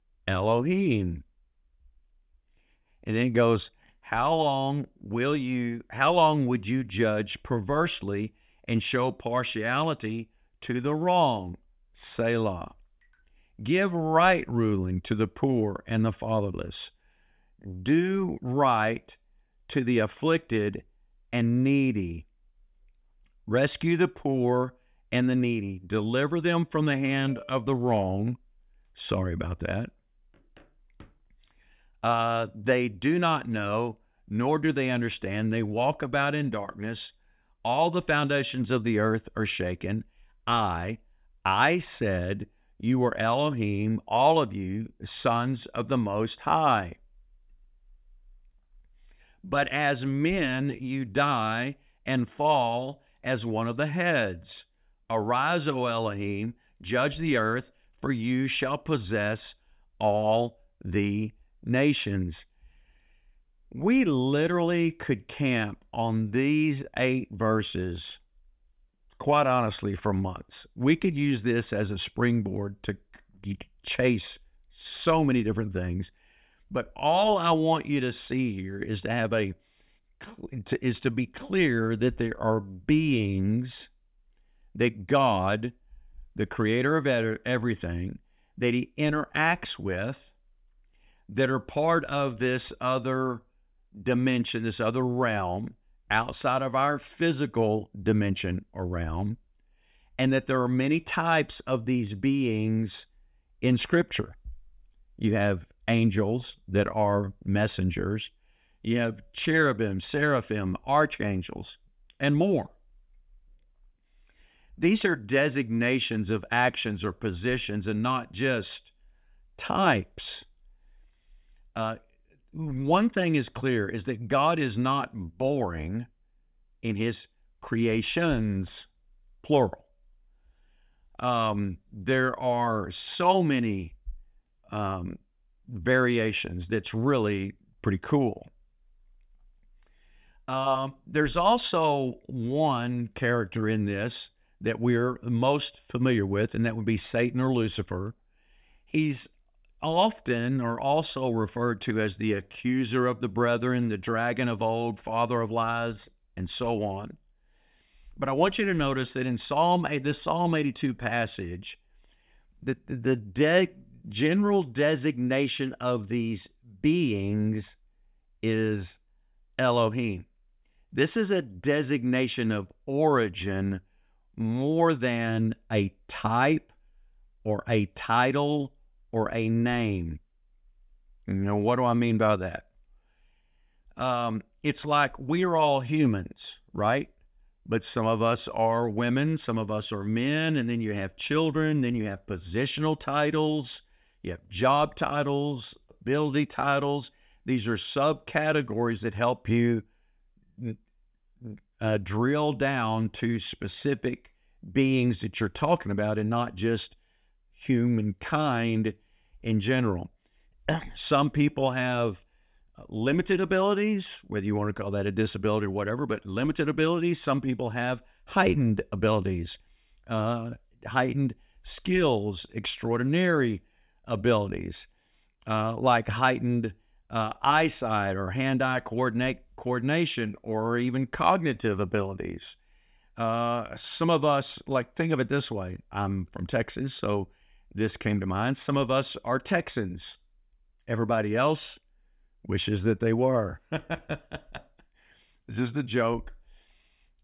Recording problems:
high frequencies cut off; severe; nothing above 4 kHz

